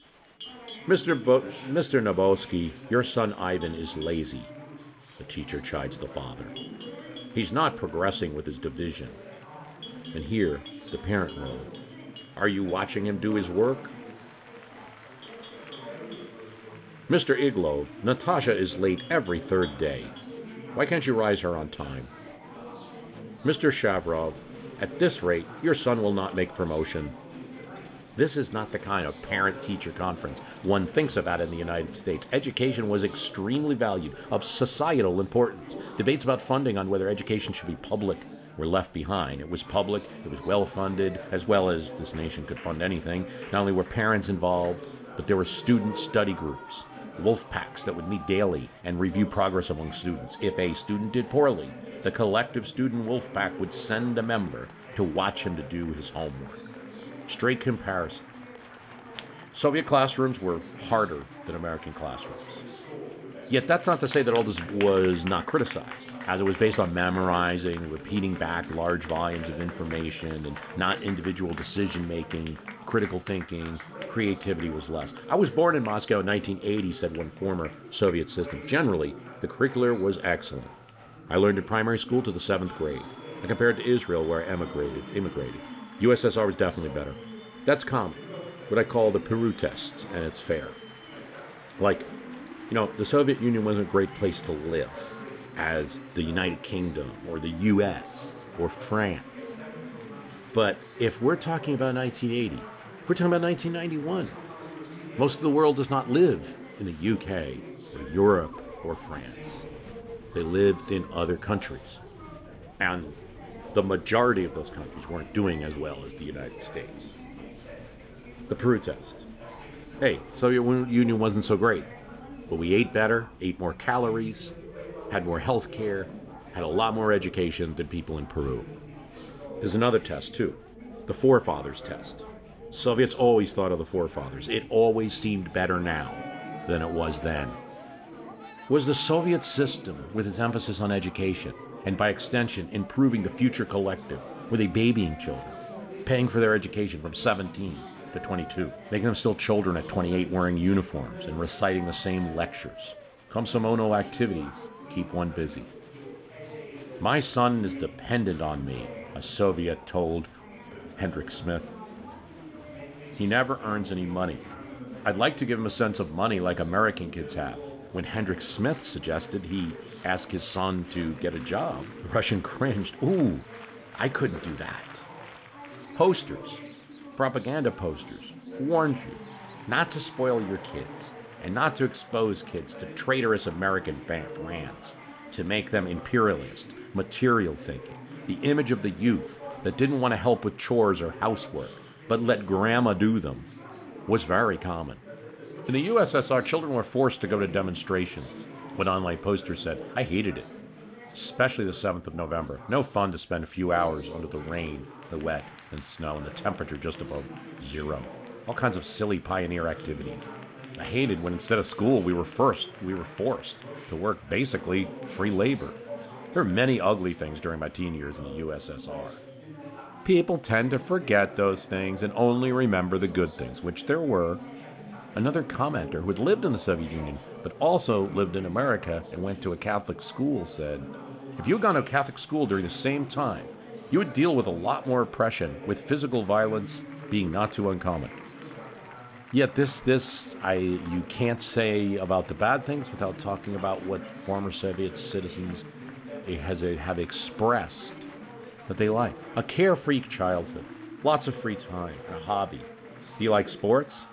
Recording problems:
high frequencies cut off; severe; nothing above 4 kHz
chatter from many people; noticeable; throughout; 15 dB below the speech
animal sounds; faint; throughout; 30 dB below the speech

